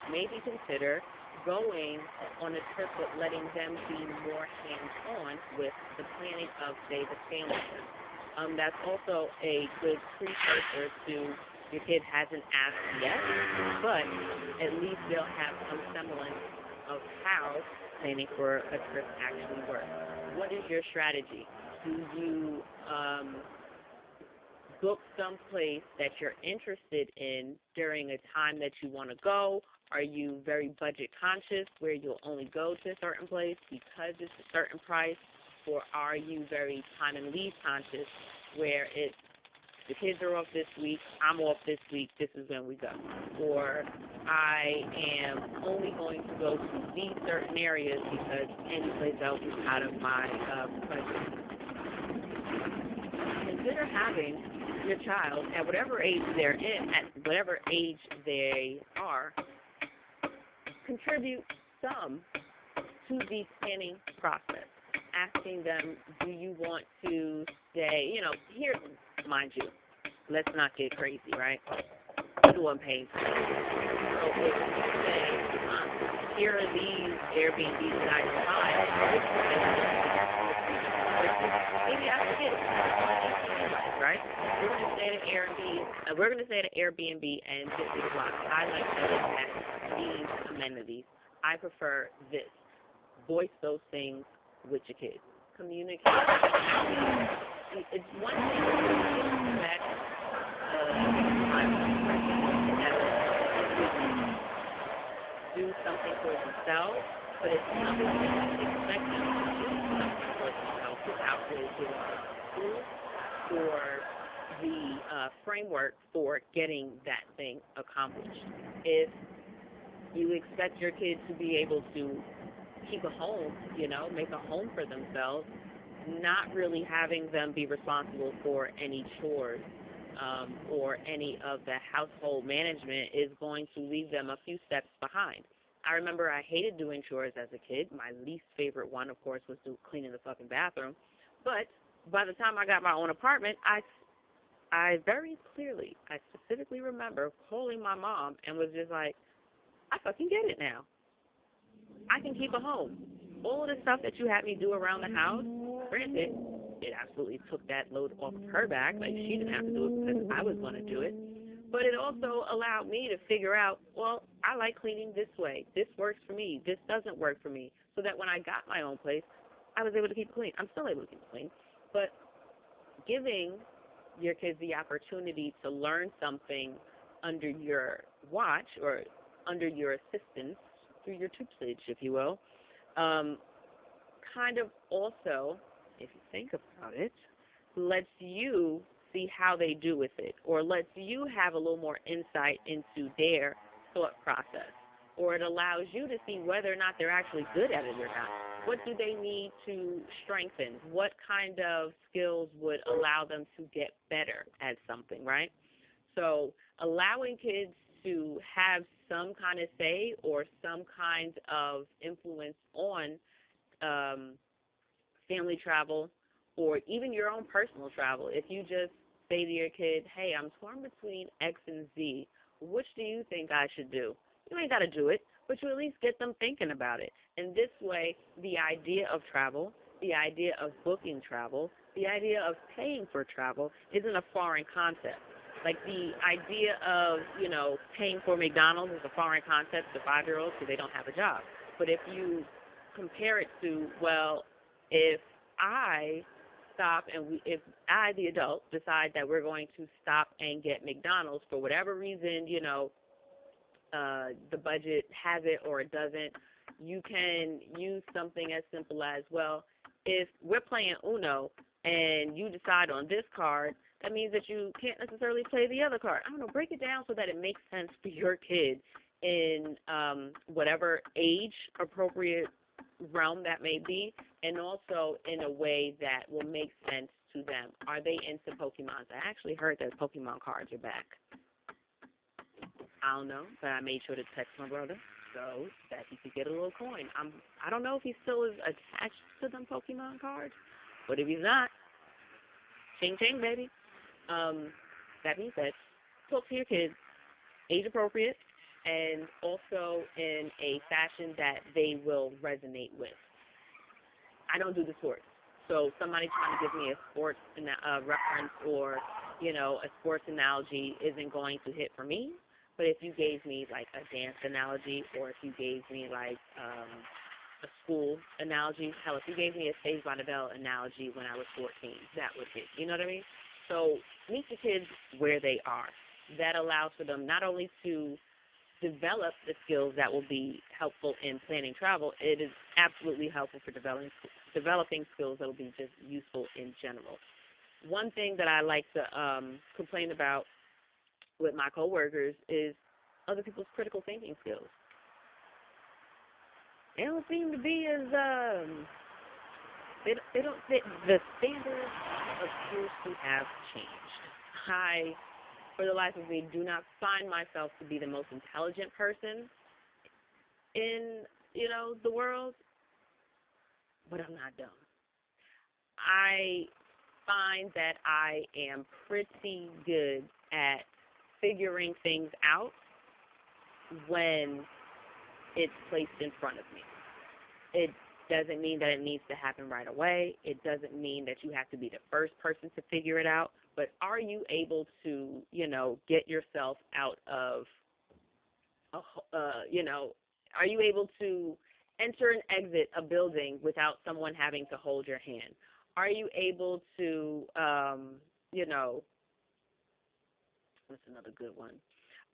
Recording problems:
phone-call audio; poor line; nothing above 3.5 kHz
traffic noise; loud; throughout; 2 dB below the speech

